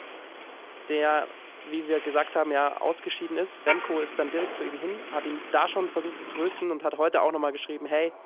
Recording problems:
phone-call audio; nothing above 3.5 kHz
traffic noise; loud; throughout; 9 dB below the speech

